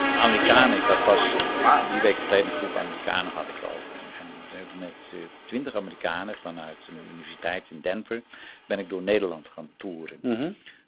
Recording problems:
phone-call audio; poor line
traffic noise; very loud; throughout; 3 dB above the speech

